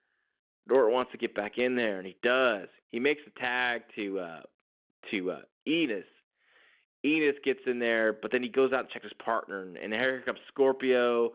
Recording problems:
phone-call audio

